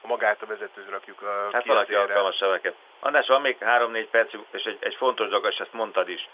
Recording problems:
phone-call audio; nothing above 3.5 kHz
hiss; faint; throughout; 25 dB below the speech

